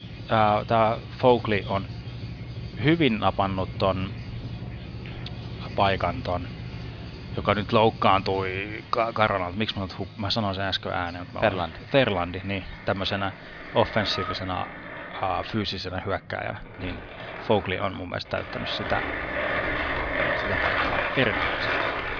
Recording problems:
high frequencies cut off; noticeable; nothing above 5.5 kHz
machinery noise; loud; throughout; 6 dB below the speech
animal sounds; noticeable; throughout; 20 dB below the speech

